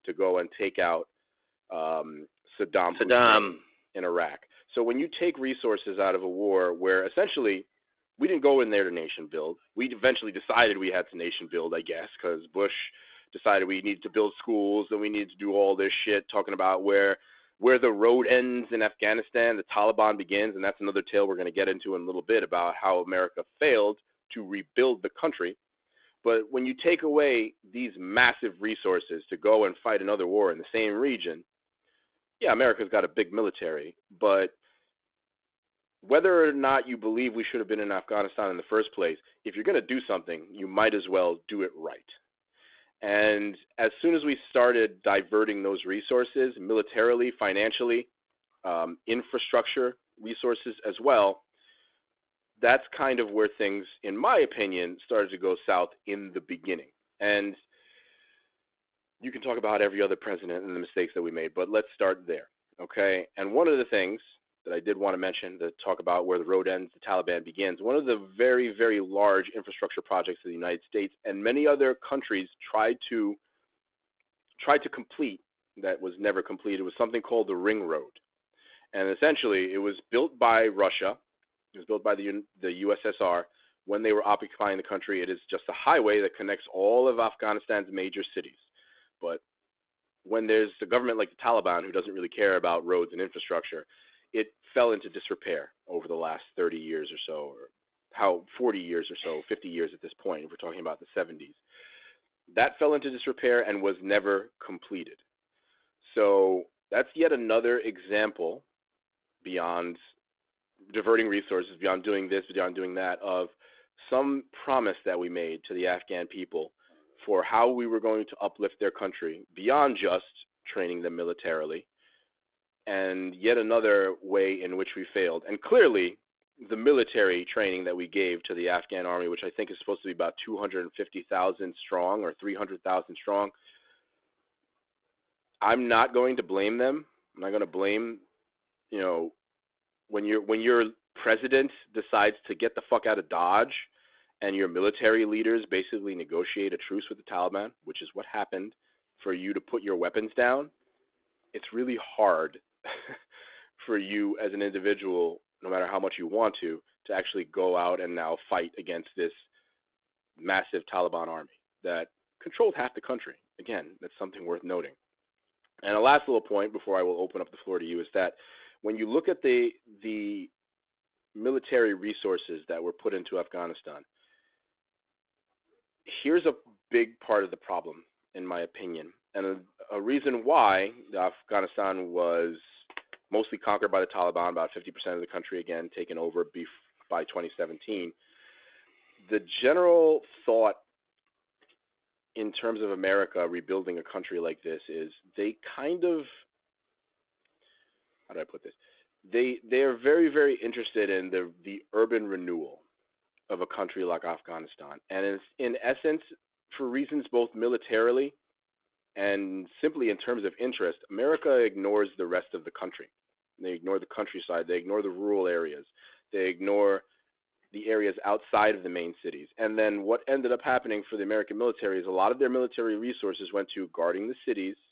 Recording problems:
phone-call audio

